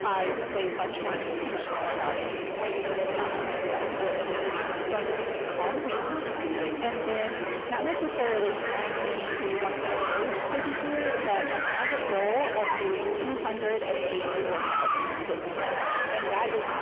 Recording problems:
phone-call audio; poor line; nothing above 3 kHz
distortion; heavy; 37% of the sound clipped
murmuring crowd; very loud; throughout; 1 dB above the speech

